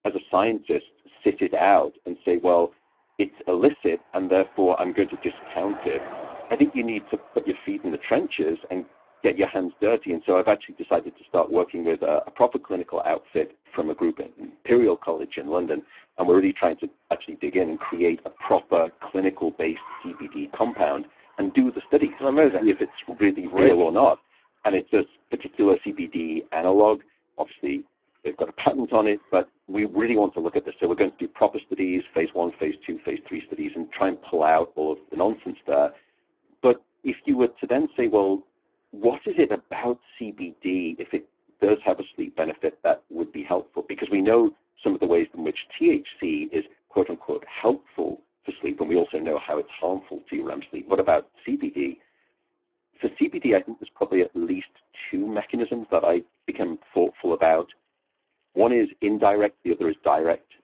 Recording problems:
phone-call audio; poor line
traffic noise; faint; throughout; 20 dB below the speech

